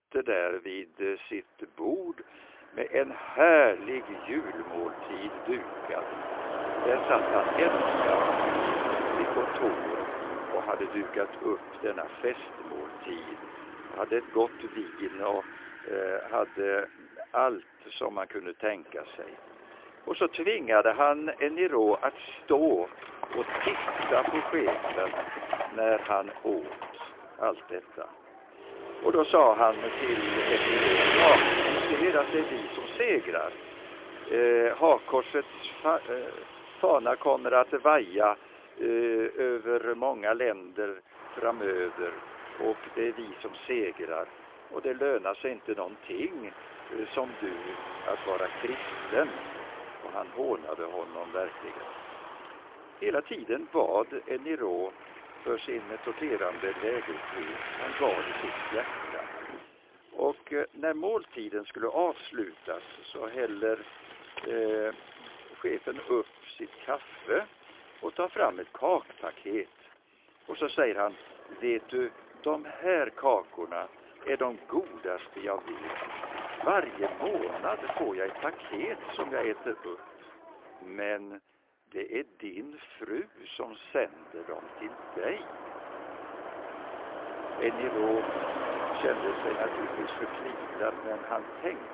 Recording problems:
phone-call audio; poor line; nothing above 3.5 kHz
traffic noise; loud; throughout; 4 dB below the speech

